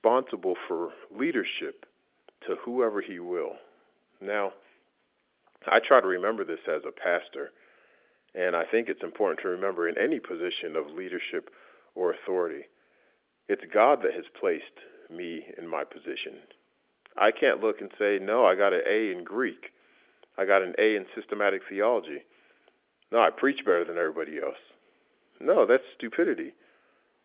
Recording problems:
phone-call audio; nothing above 3.5 kHz

